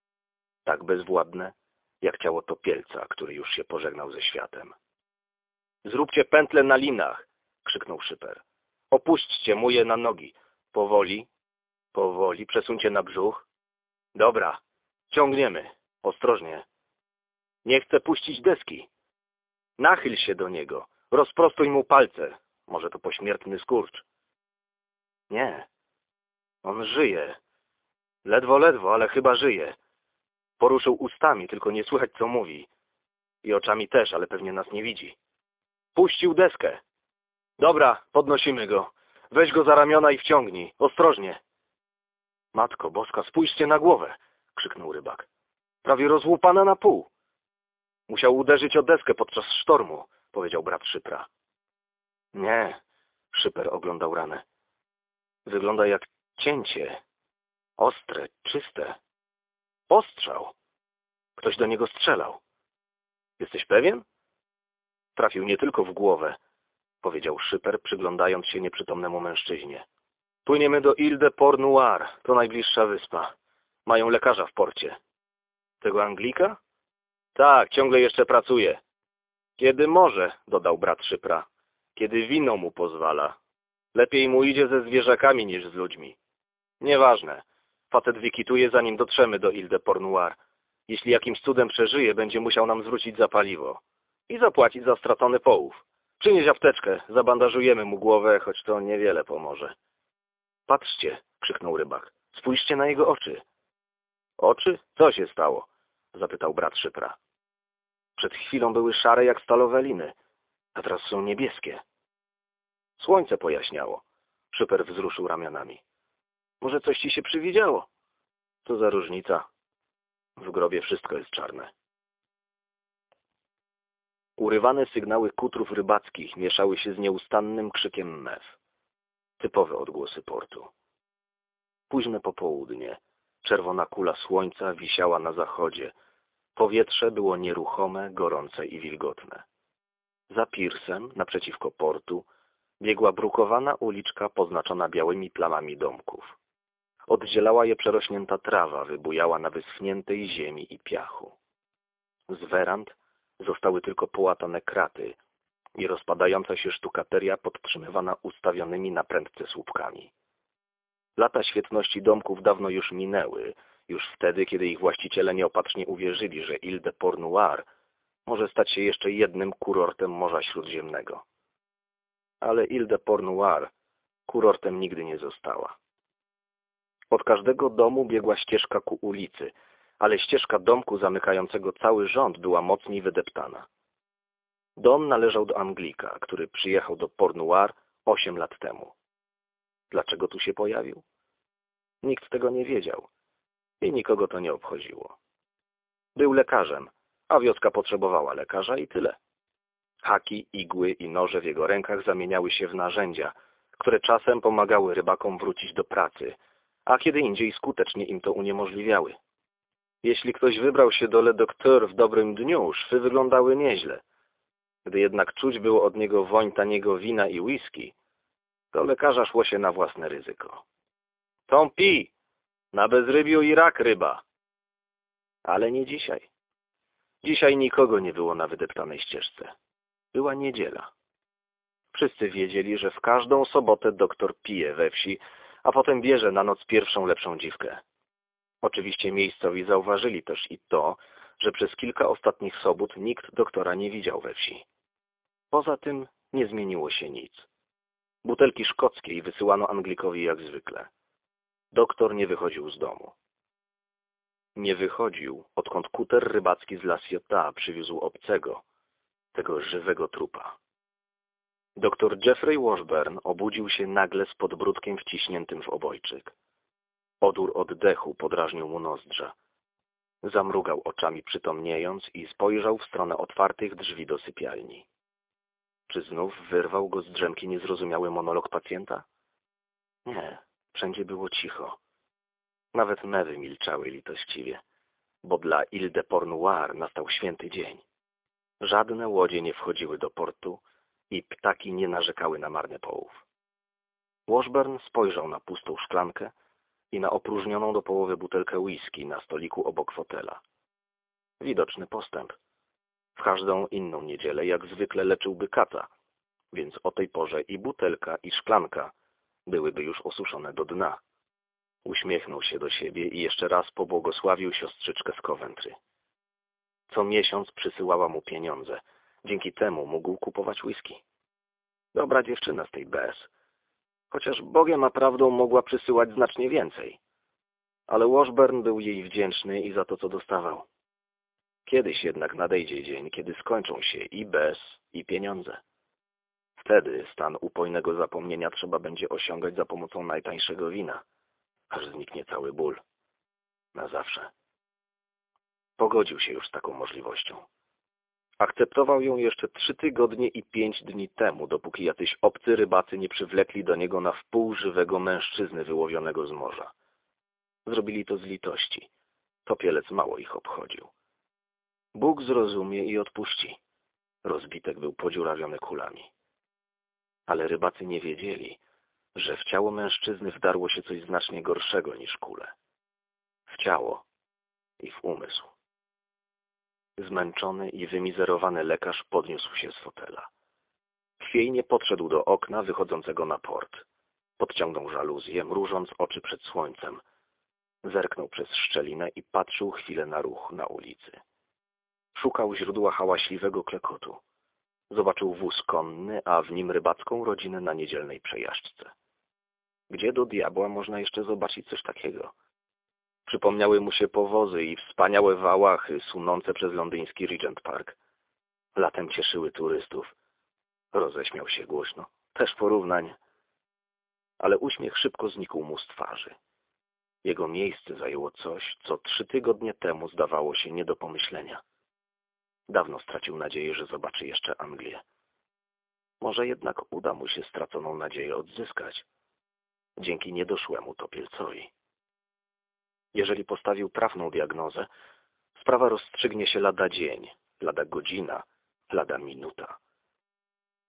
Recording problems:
phone-call audio; poor line; nothing above 3.5 kHz

